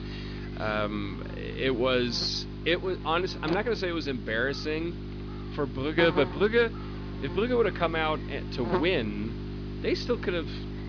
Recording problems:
high frequencies cut off; noticeable; nothing above 5.5 kHz
electrical hum; noticeable; throughout; 50 Hz, 10 dB below the speech

